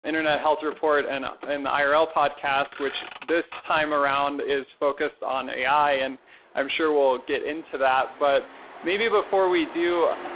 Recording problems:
phone-call audio; poor line
traffic noise; noticeable; throughout; 15 dB below the speech

